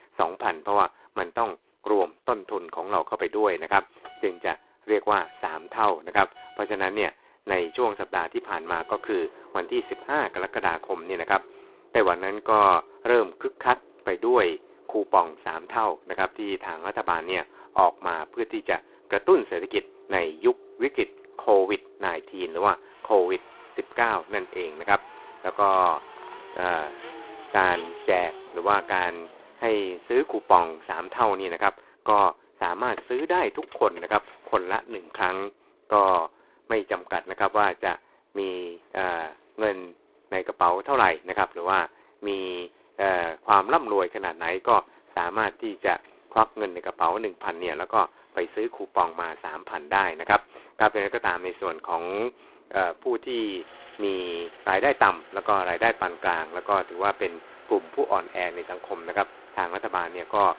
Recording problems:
phone-call audio; poor line; nothing above 4 kHz
traffic noise; faint; throughout; 25 dB below the speech

